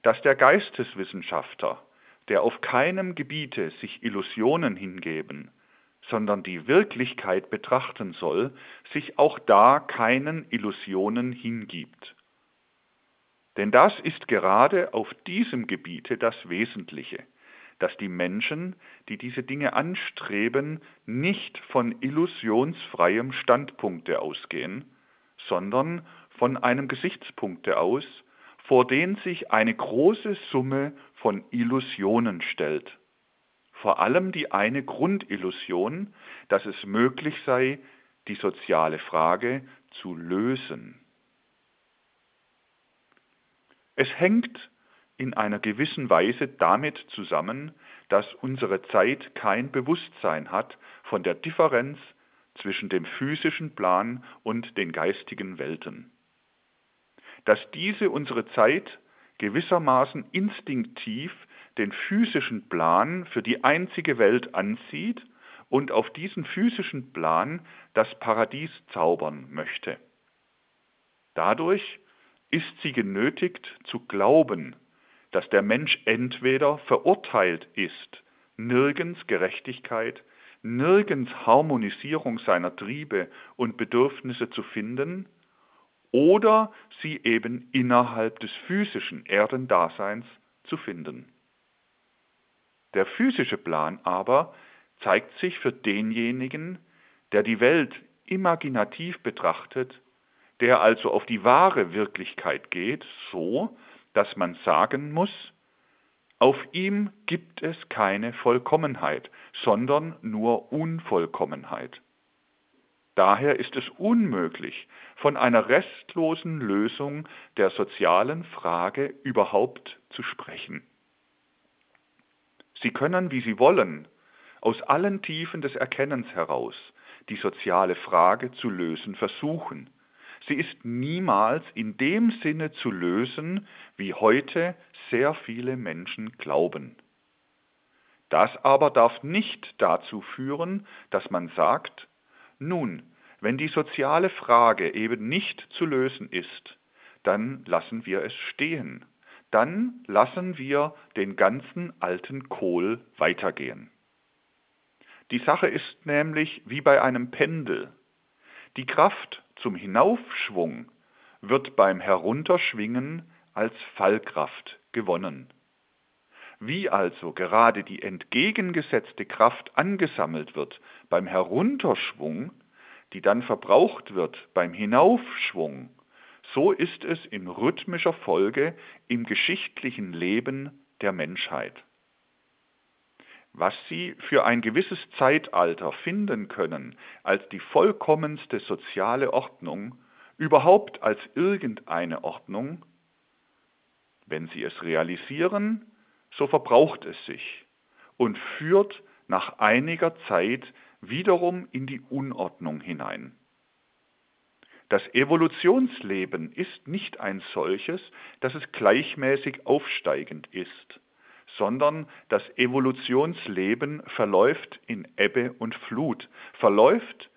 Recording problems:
phone-call audio; nothing above 3.5 kHz

